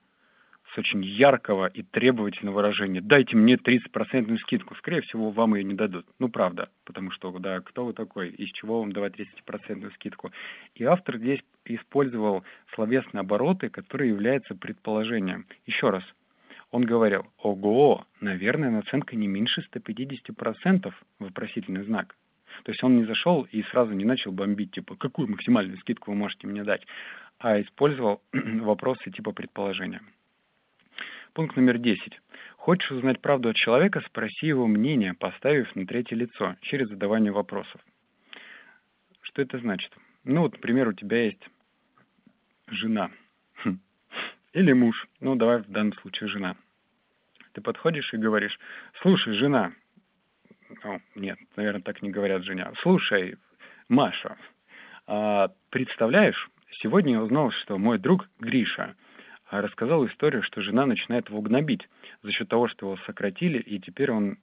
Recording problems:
phone-call audio; nothing above 3.5 kHz

